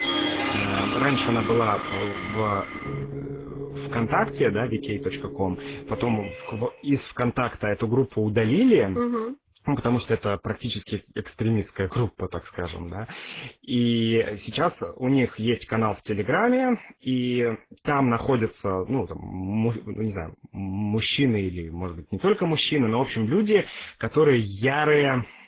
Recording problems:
garbled, watery; badly; nothing above 3.5 kHz
high frequencies cut off; slight
background music; loud; until 6 s; 6 dB below the speech

